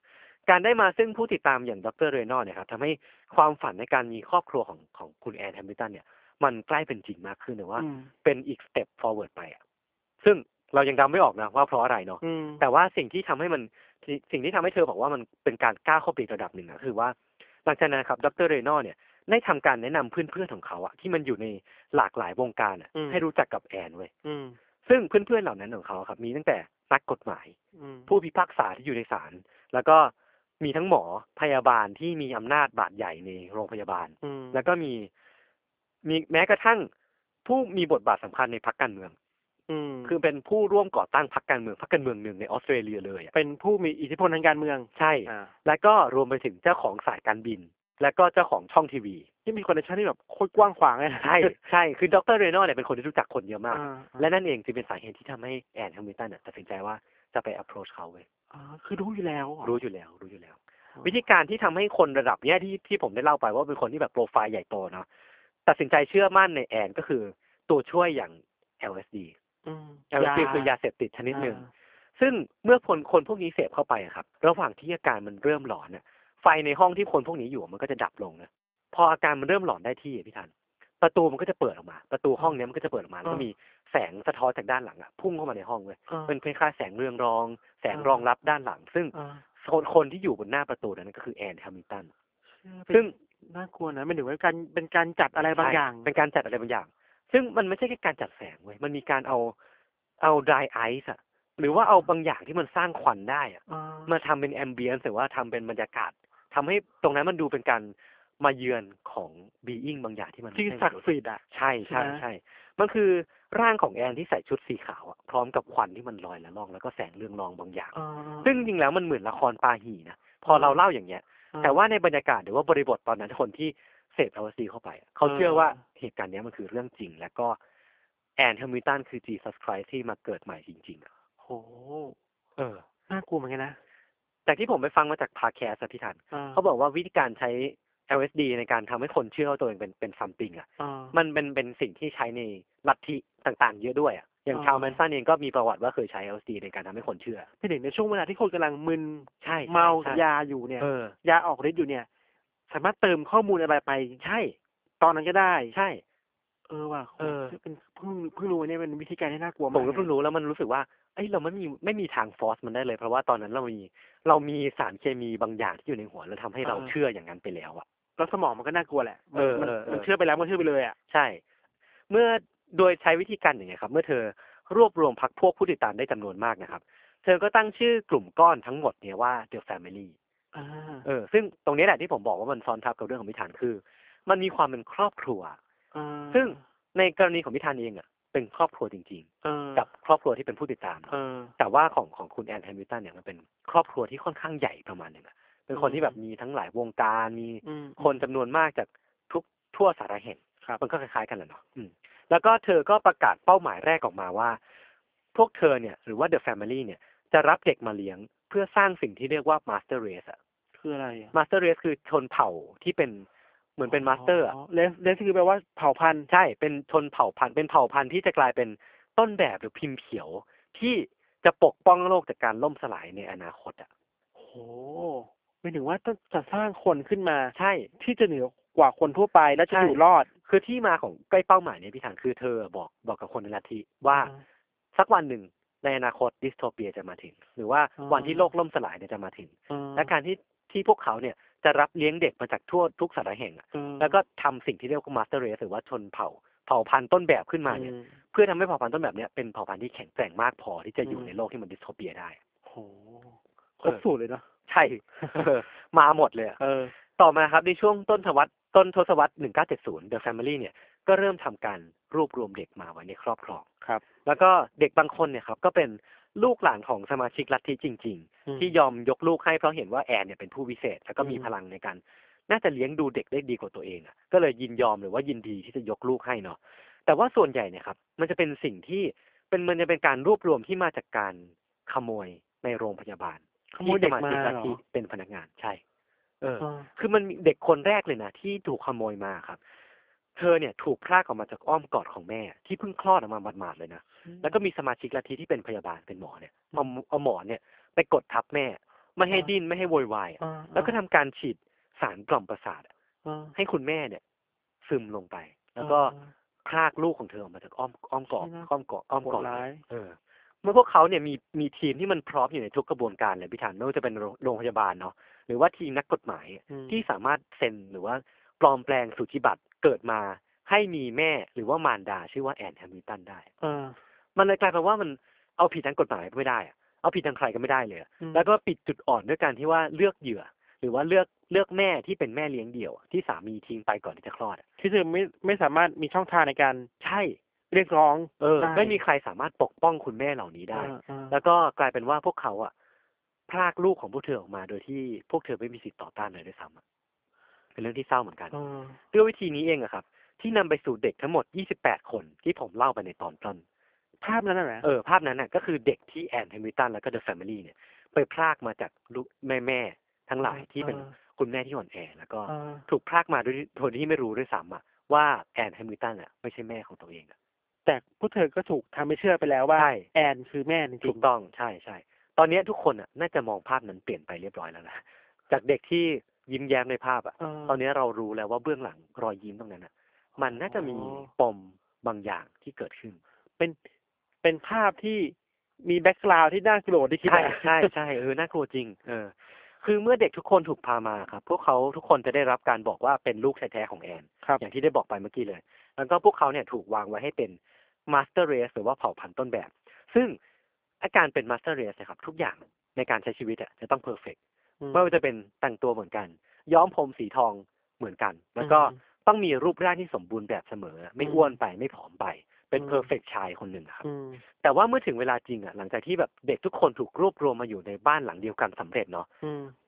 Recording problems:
phone-call audio; poor line; nothing above 3 kHz

